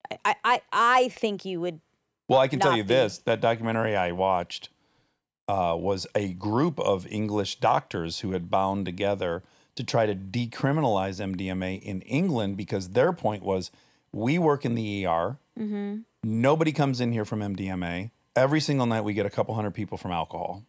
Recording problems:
high frequencies cut off; noticeable; nothing above 8 kHz

